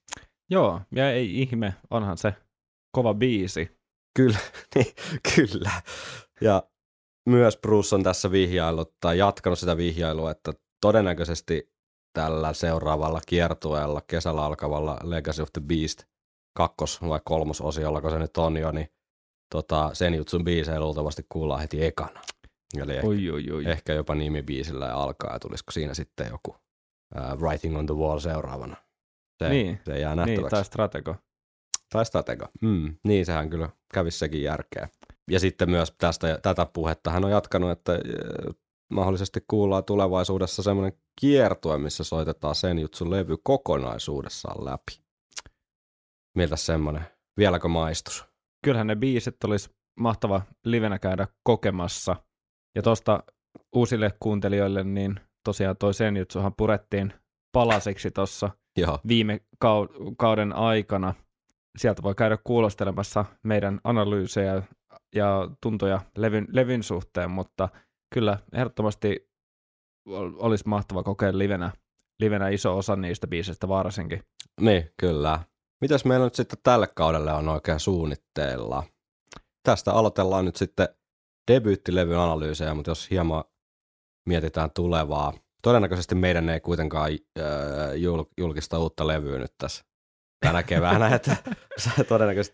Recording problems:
high frequencies cut off; noticeable; nothing above 8 kHz

